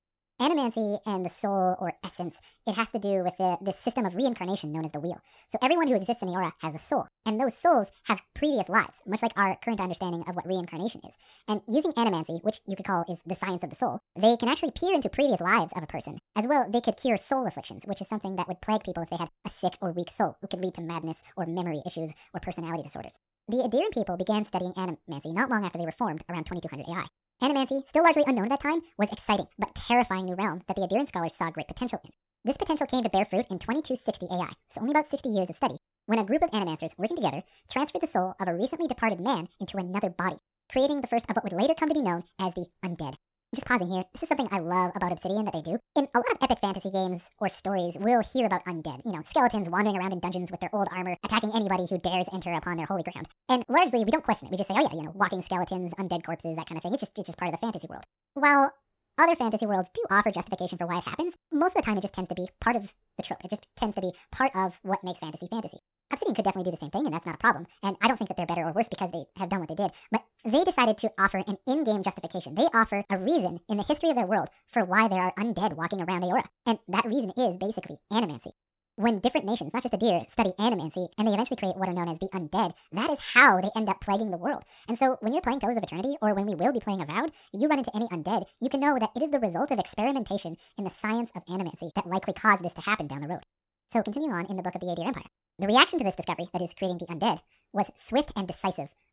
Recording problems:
high frequencies cut off; severe; nothing above 4 kHz
wrong speed and pitch; too fast and too high; 1.6 times normal speed

